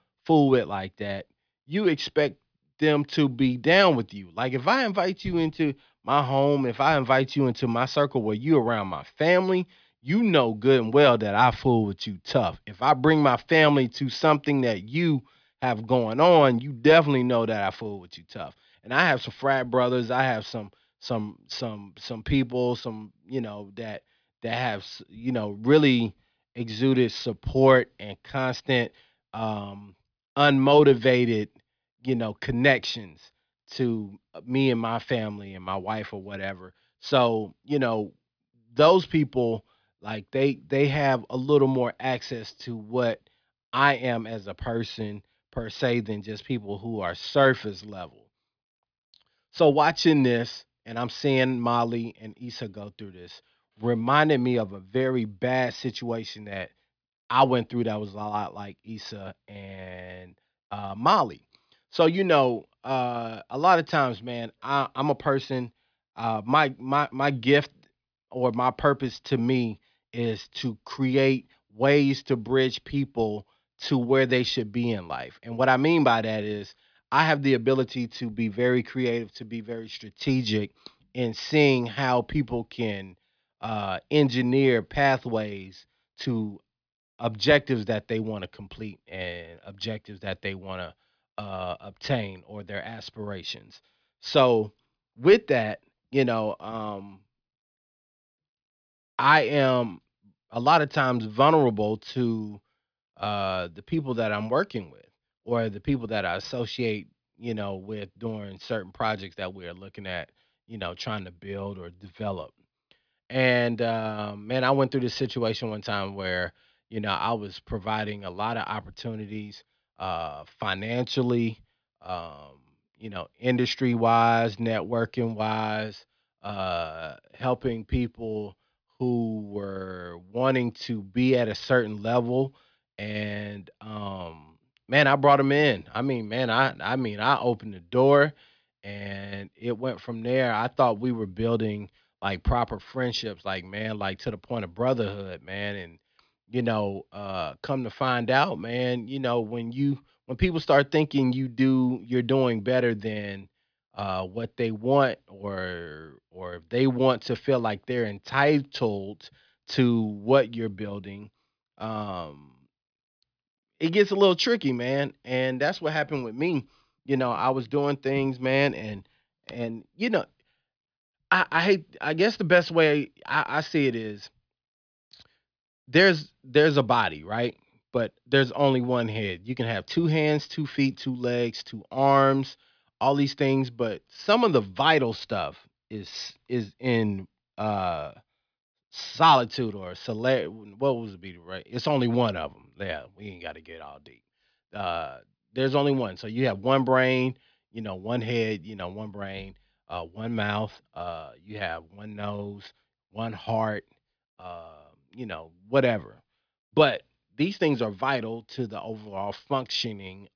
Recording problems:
high frequencies cut off; noticeable; nothing above 5.5 kHz

